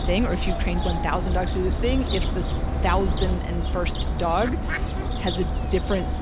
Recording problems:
high frequencies cut off; severe; nothing above 4 kHz
animal sounds; loud; throughout; as loud as the speech
electrical hum; noticeable; from 1.5 s on; 50 Hz, 20 dB below the speech

